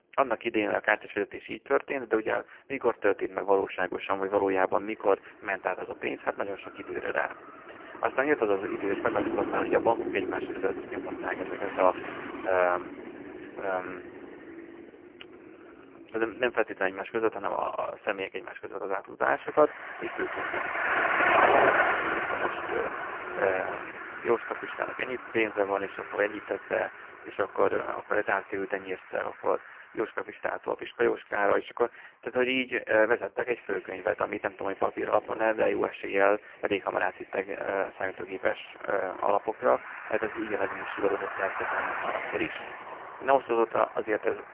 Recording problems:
phone-call audio; poor line; nothing above 3 kHz
traffic noise; loud; throughout; 3 dB below the speech

